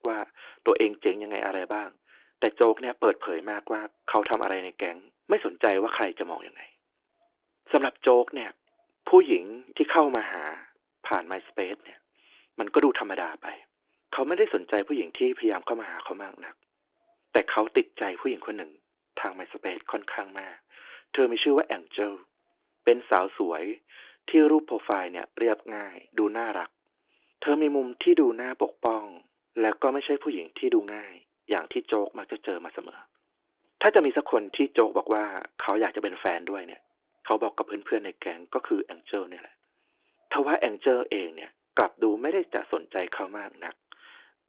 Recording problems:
phone-call audio

